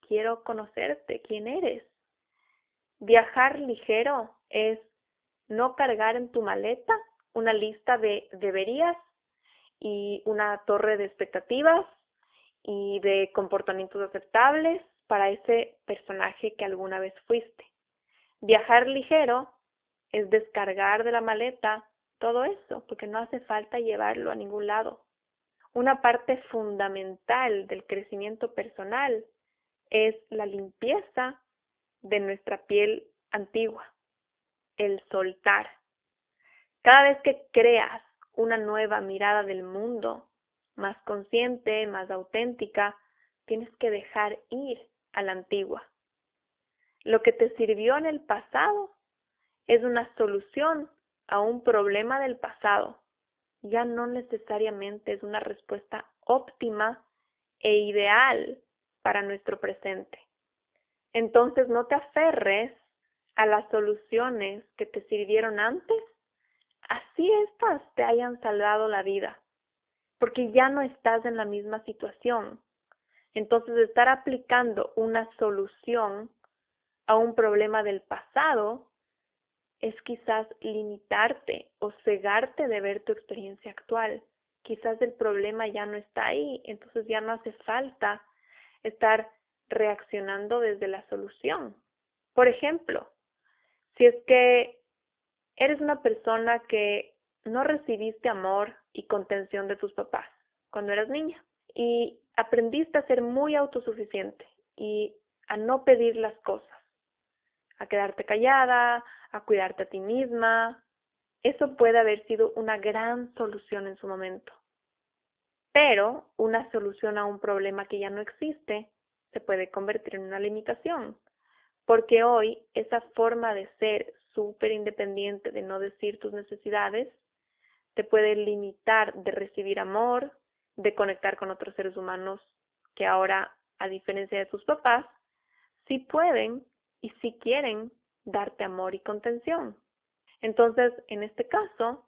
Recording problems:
phone-call audio; nothing above 3 kHz

